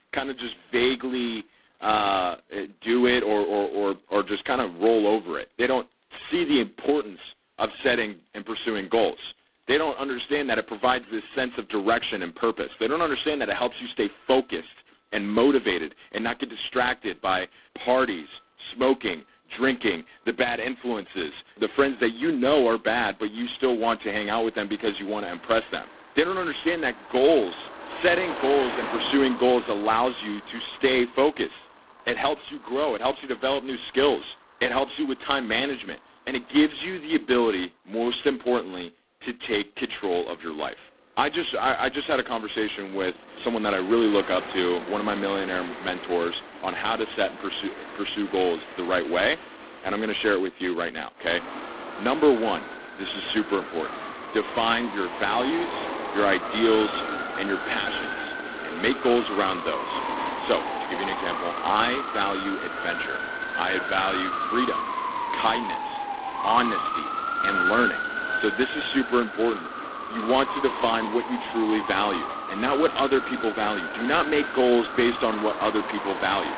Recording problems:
phone-call audio; poor line
traffic noise; loud; throughout; 6 dB below the speech

